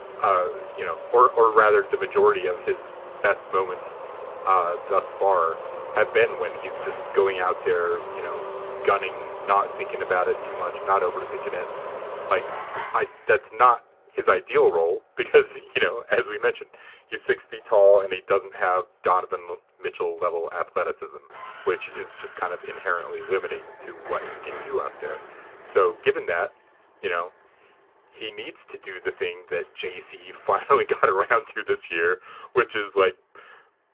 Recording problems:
phone-call audio
traffic noise; noticeable; throughout; 10 dB below the speech

